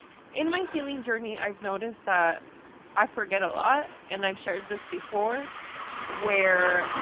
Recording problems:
phone-call audio; poor line
traffic noise; noticeable; throughout; 10 dB below the speech

